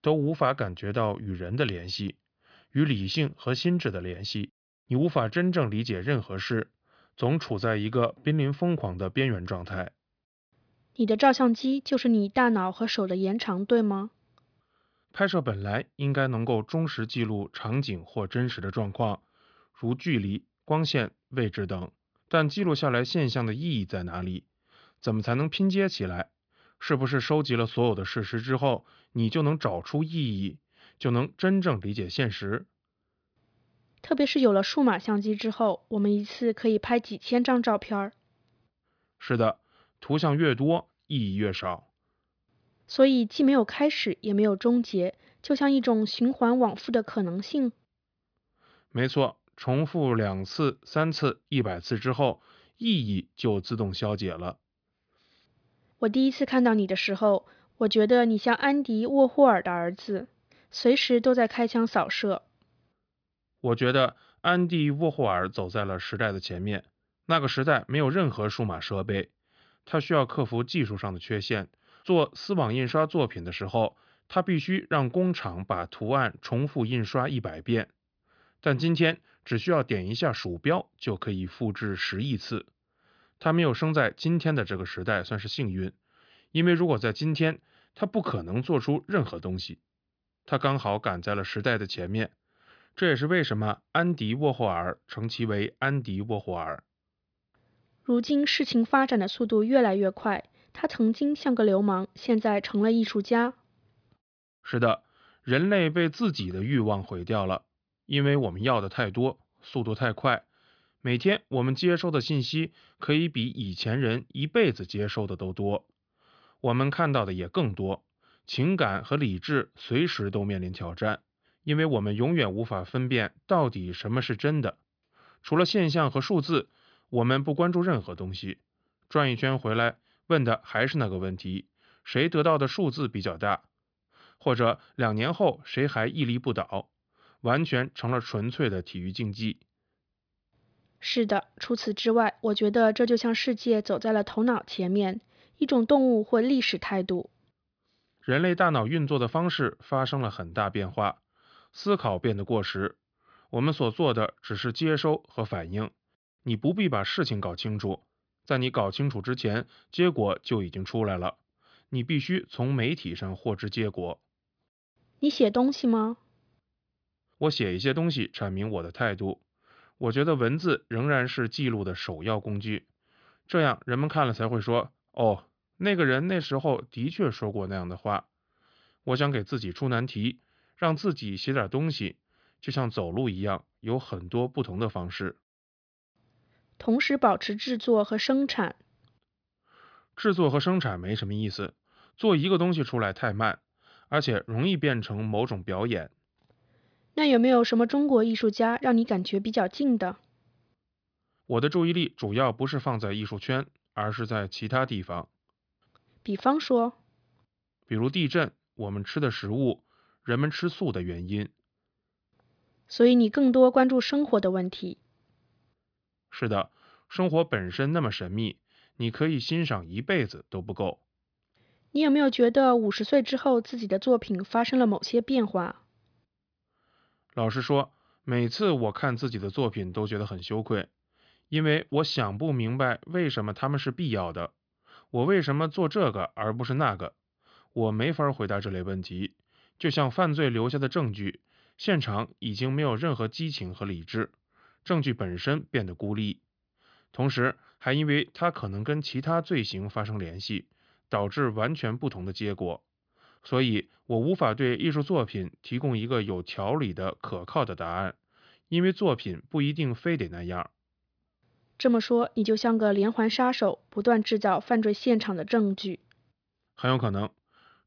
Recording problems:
high frequencies cut off; noticeable; nothing above 5.5 kHz

